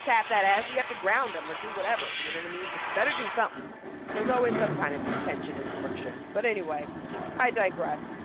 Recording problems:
phone-call audio
traffic noise; loud; throughout; 5 dB below the speech

